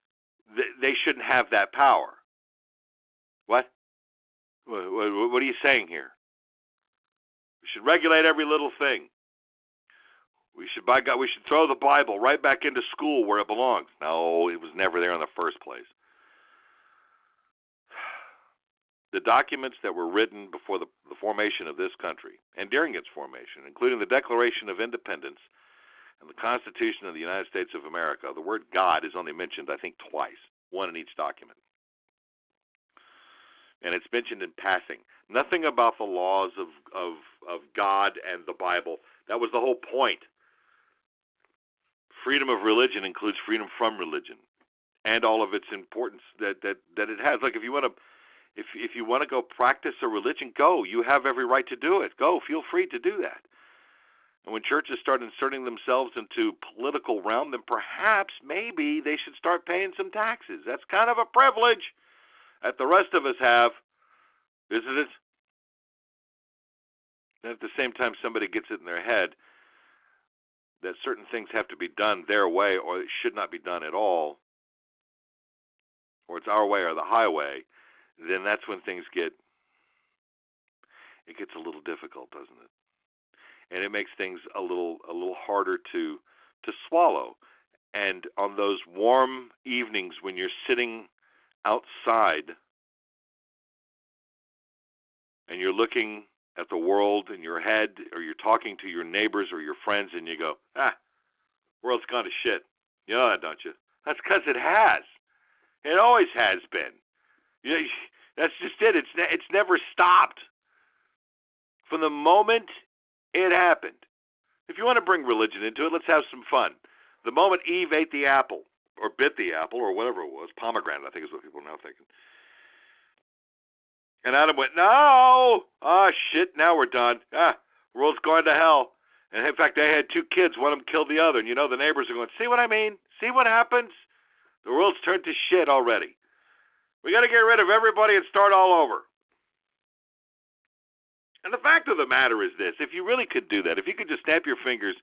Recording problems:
phone-call audio; nothing above 3.5 kHz

